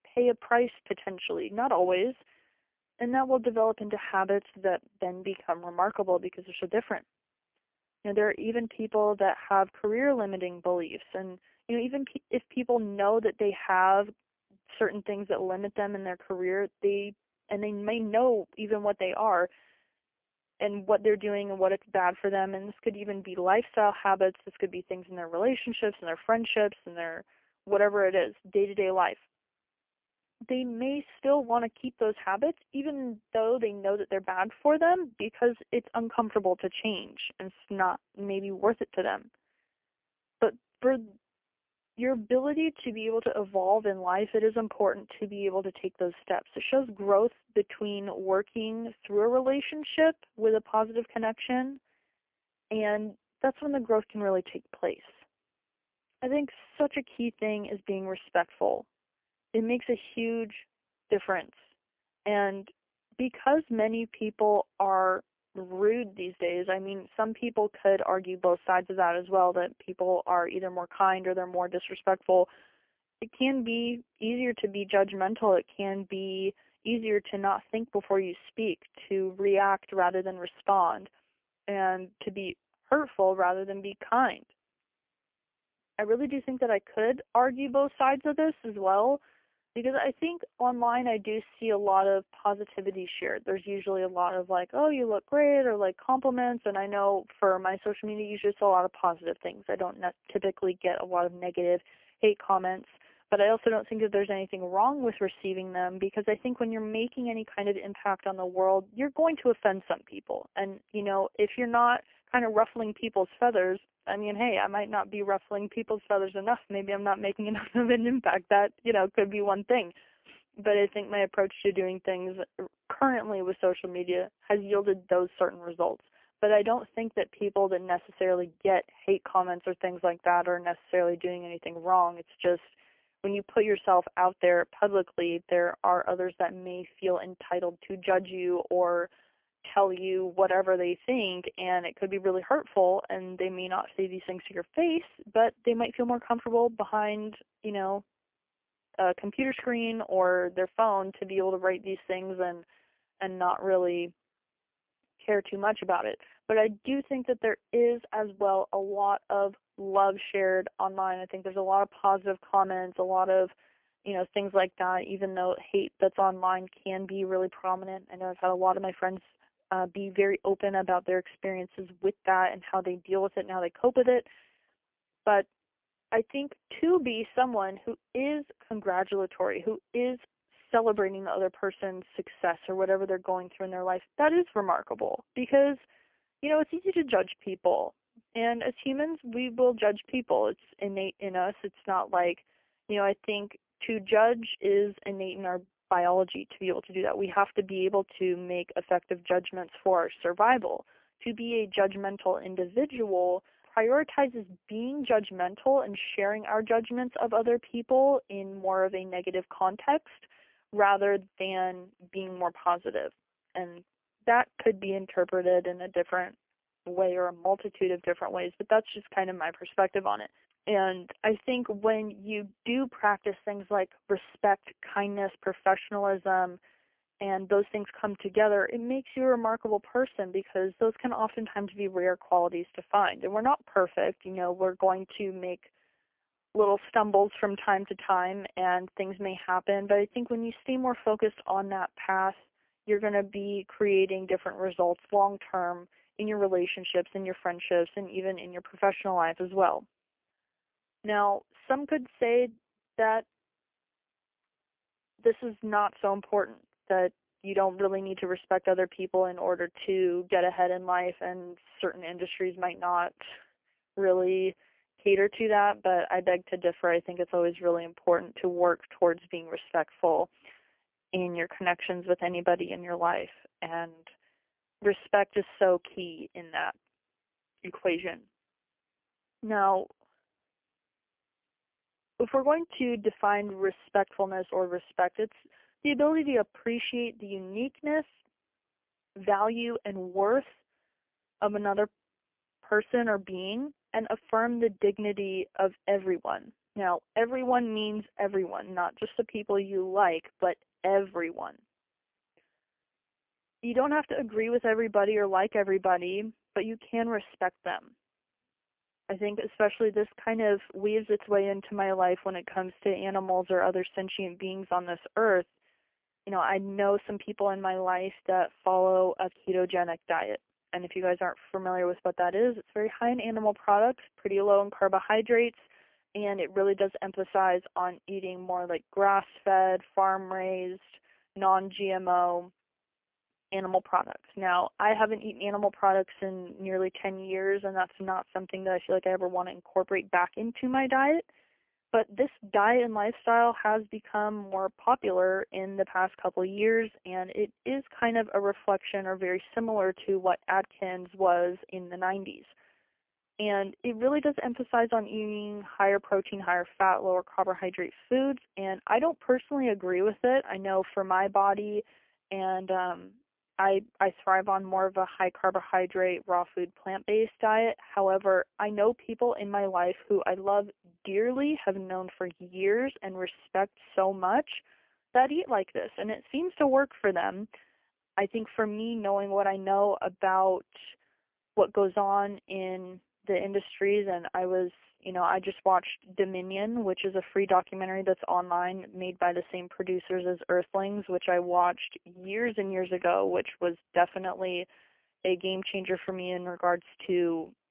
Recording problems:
phone-call audio; poor line; nothing above 3 kHz

